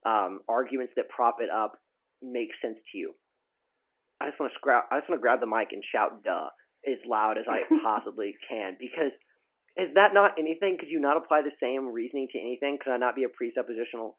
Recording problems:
phone-call audio

